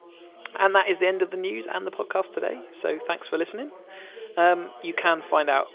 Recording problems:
phone-call audio; nothing above 3.5 kHz
background chatter; noticeable; throughout; 2 voices, 20 dB below the speech

